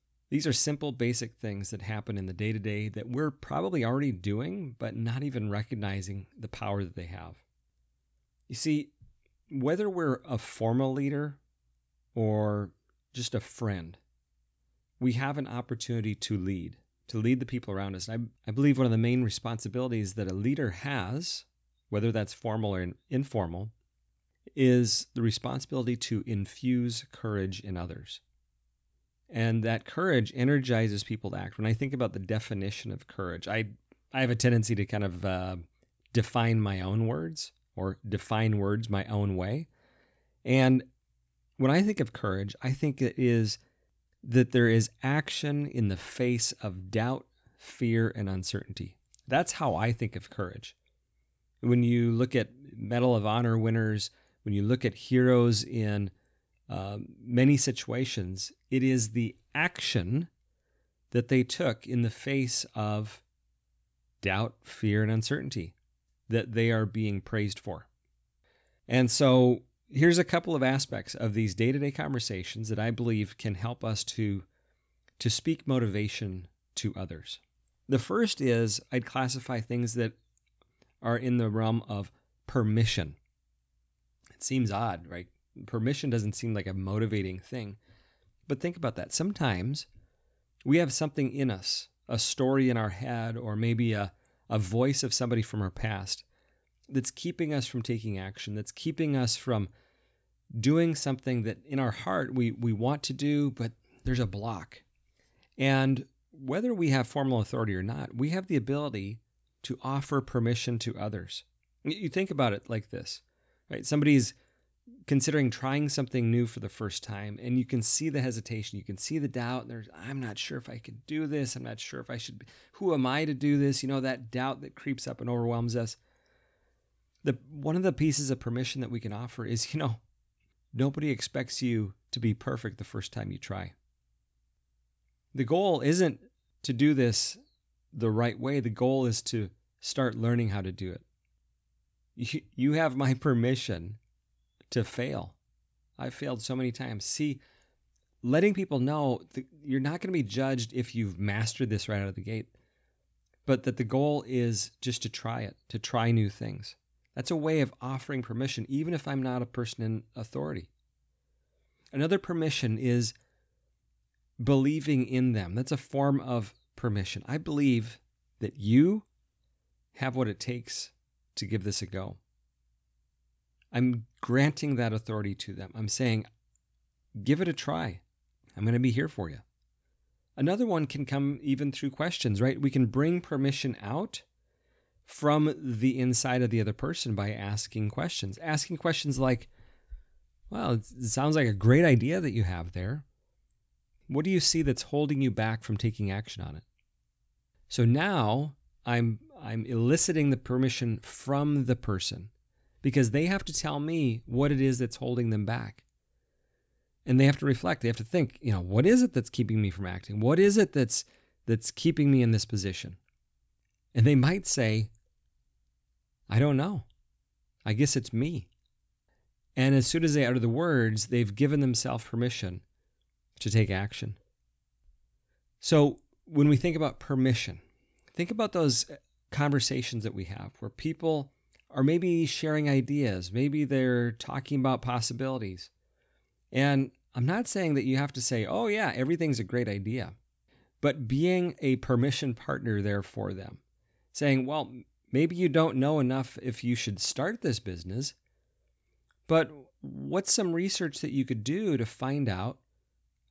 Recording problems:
high frequencies cut off; noticeable; nothing above 8 kHz

